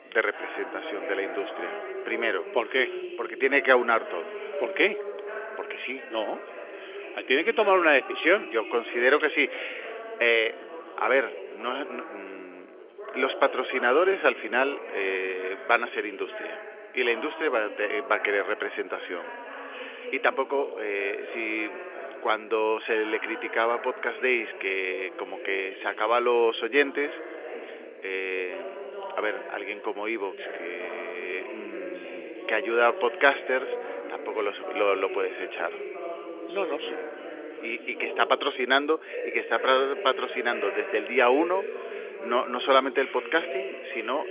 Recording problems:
thin; very; fading below 400 Hz
phone-call audio; nothing above 3.5 kHz
background chatter; noticeable; throughout; 3 voices, 10 dB below the speech

